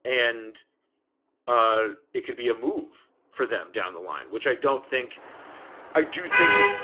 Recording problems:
phone-call audio; nothing above 3 kHz
traffic noise; very loud; throughout; 7 dB above the speech

